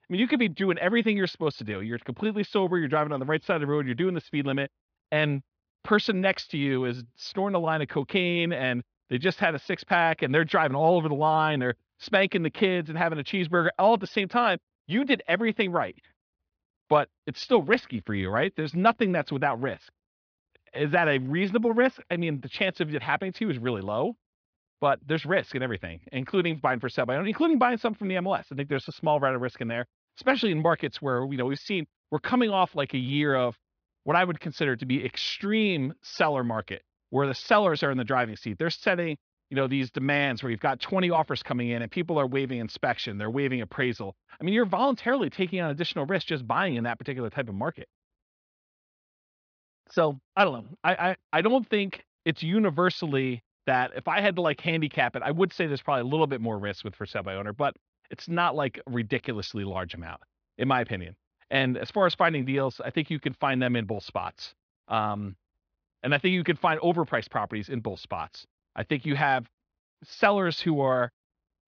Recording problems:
high frequencies cut off; noticeable; nothing above 5.5 kHz

